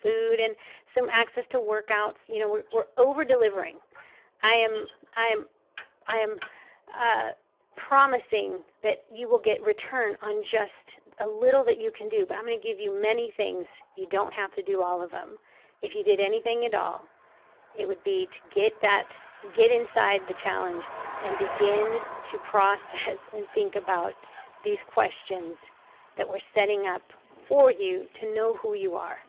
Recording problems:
phone-call audio; poor line; nothing above 3 kHz
traffic noise; noticeable; throughout; 15 dB below the speech
household noises; faint; throughout; 25 dB below the speech

